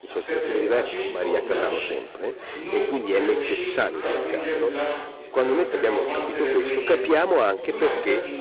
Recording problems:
phone-call audio; poor line; nothing above 4 kHz
distortion; slight; 15 dB below the speech
chatter from many people; loud; throughout; 3 dB below the speech

